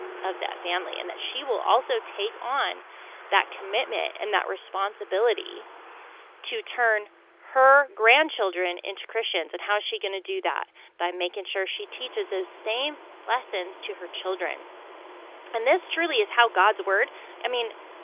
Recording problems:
phone-call audio; nothing above 3.5 kHz
traffic noise; noticeable; throughout; 20 dB below the speech

